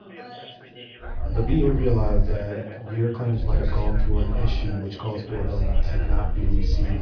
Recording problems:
off-mic speech; far
high frequencies cut off; noticeable; nothing above 5.5 kHz
room echo; slight; dies away in 0.4 s
background chatter; noticeable; throughout; 4 voices, 10 dB below the speech
low rumble; noticeable; from 1 to 2.5 s, from 3.5 to 4.5 s and from 5.5 s on; 15 dB below the speech
uneven, jittery; strongly; from 1 to 6.5 s

